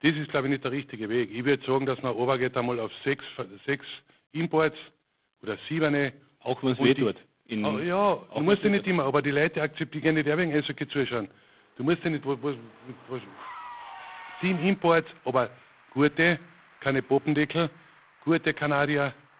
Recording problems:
phone-call audio; poor line; nothing above 3.5 kHz
traffic noise; faint; from 10 s on; 20 dB below the speech

